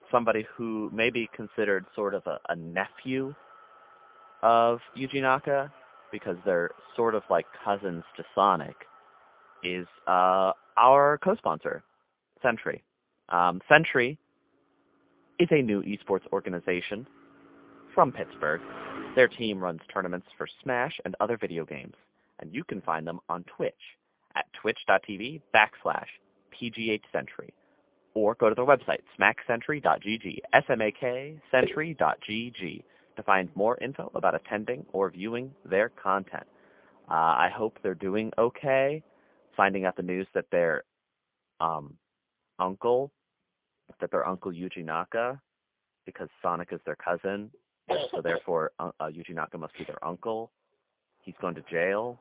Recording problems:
phone-call audio; poor line; nothing above 3.5 kHz
traffic noise; faint; throughout; 25 dB below the speech

